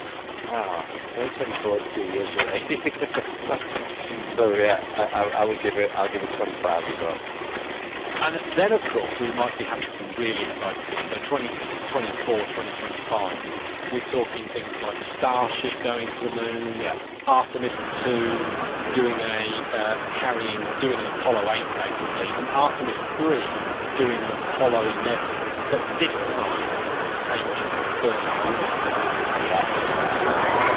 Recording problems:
phone-call audio; poor line
traffic noise; loud; throughout; 2 dB below the speech

